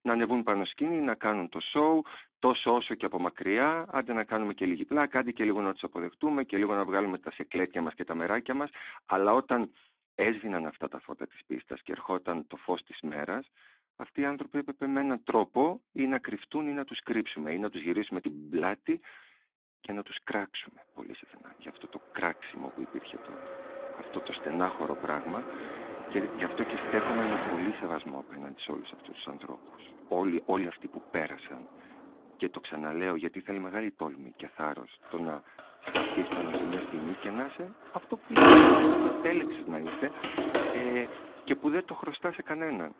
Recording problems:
phone-call audio; nothing above 3.5 kHz
traffic noise; very loud; from 21 s on; 8 dB above the speech

